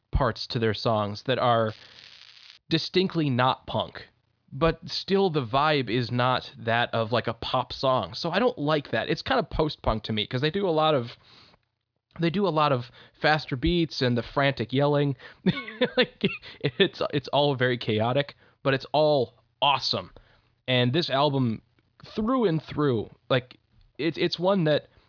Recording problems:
high frequencies cut off; noticeable; nothing above 5.5 kHz
crackling; faint; at 1.5 s, mostly in the pauses; 20 dB below the speech

